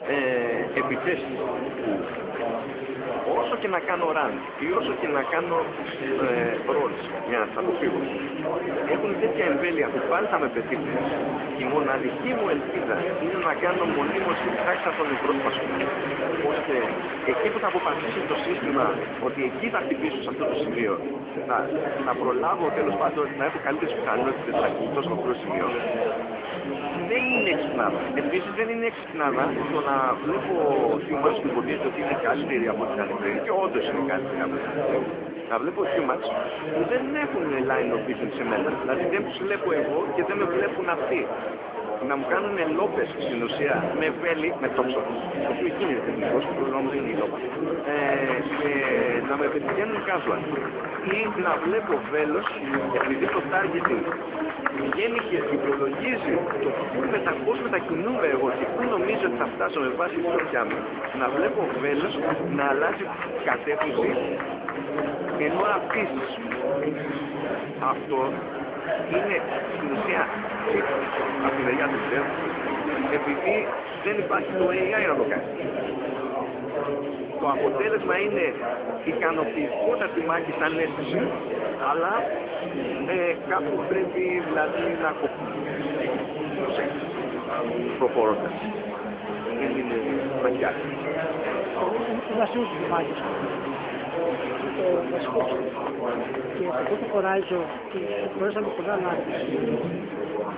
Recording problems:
phone-call audio; nothing above 3.5 kHz
murmuring crowd; loud; throughout; 1 dB below the speech
animal sounds; faint; throughout; 30 dB below the speech

